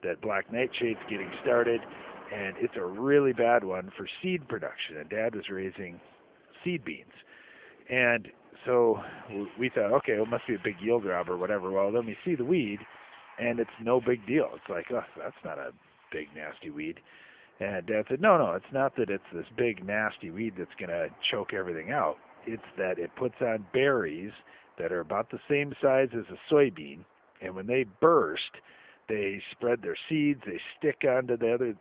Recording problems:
phone-call audio
traffic noise; faint; throughout; 20 dB below the speech

